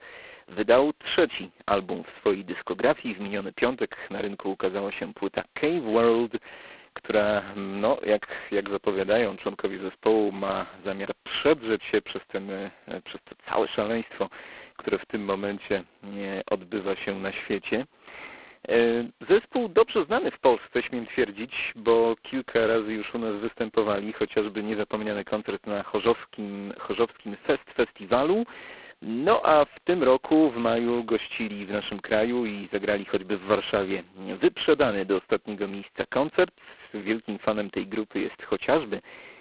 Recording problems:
phone-call audio; poor line; nothing above 4 kHz

